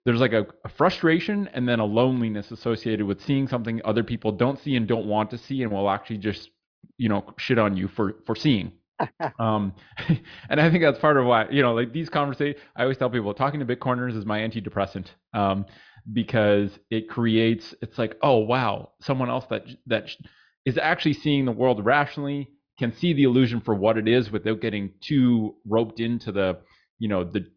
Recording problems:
high frequencies cut off; noticeable; nothing above 5.5 kHz

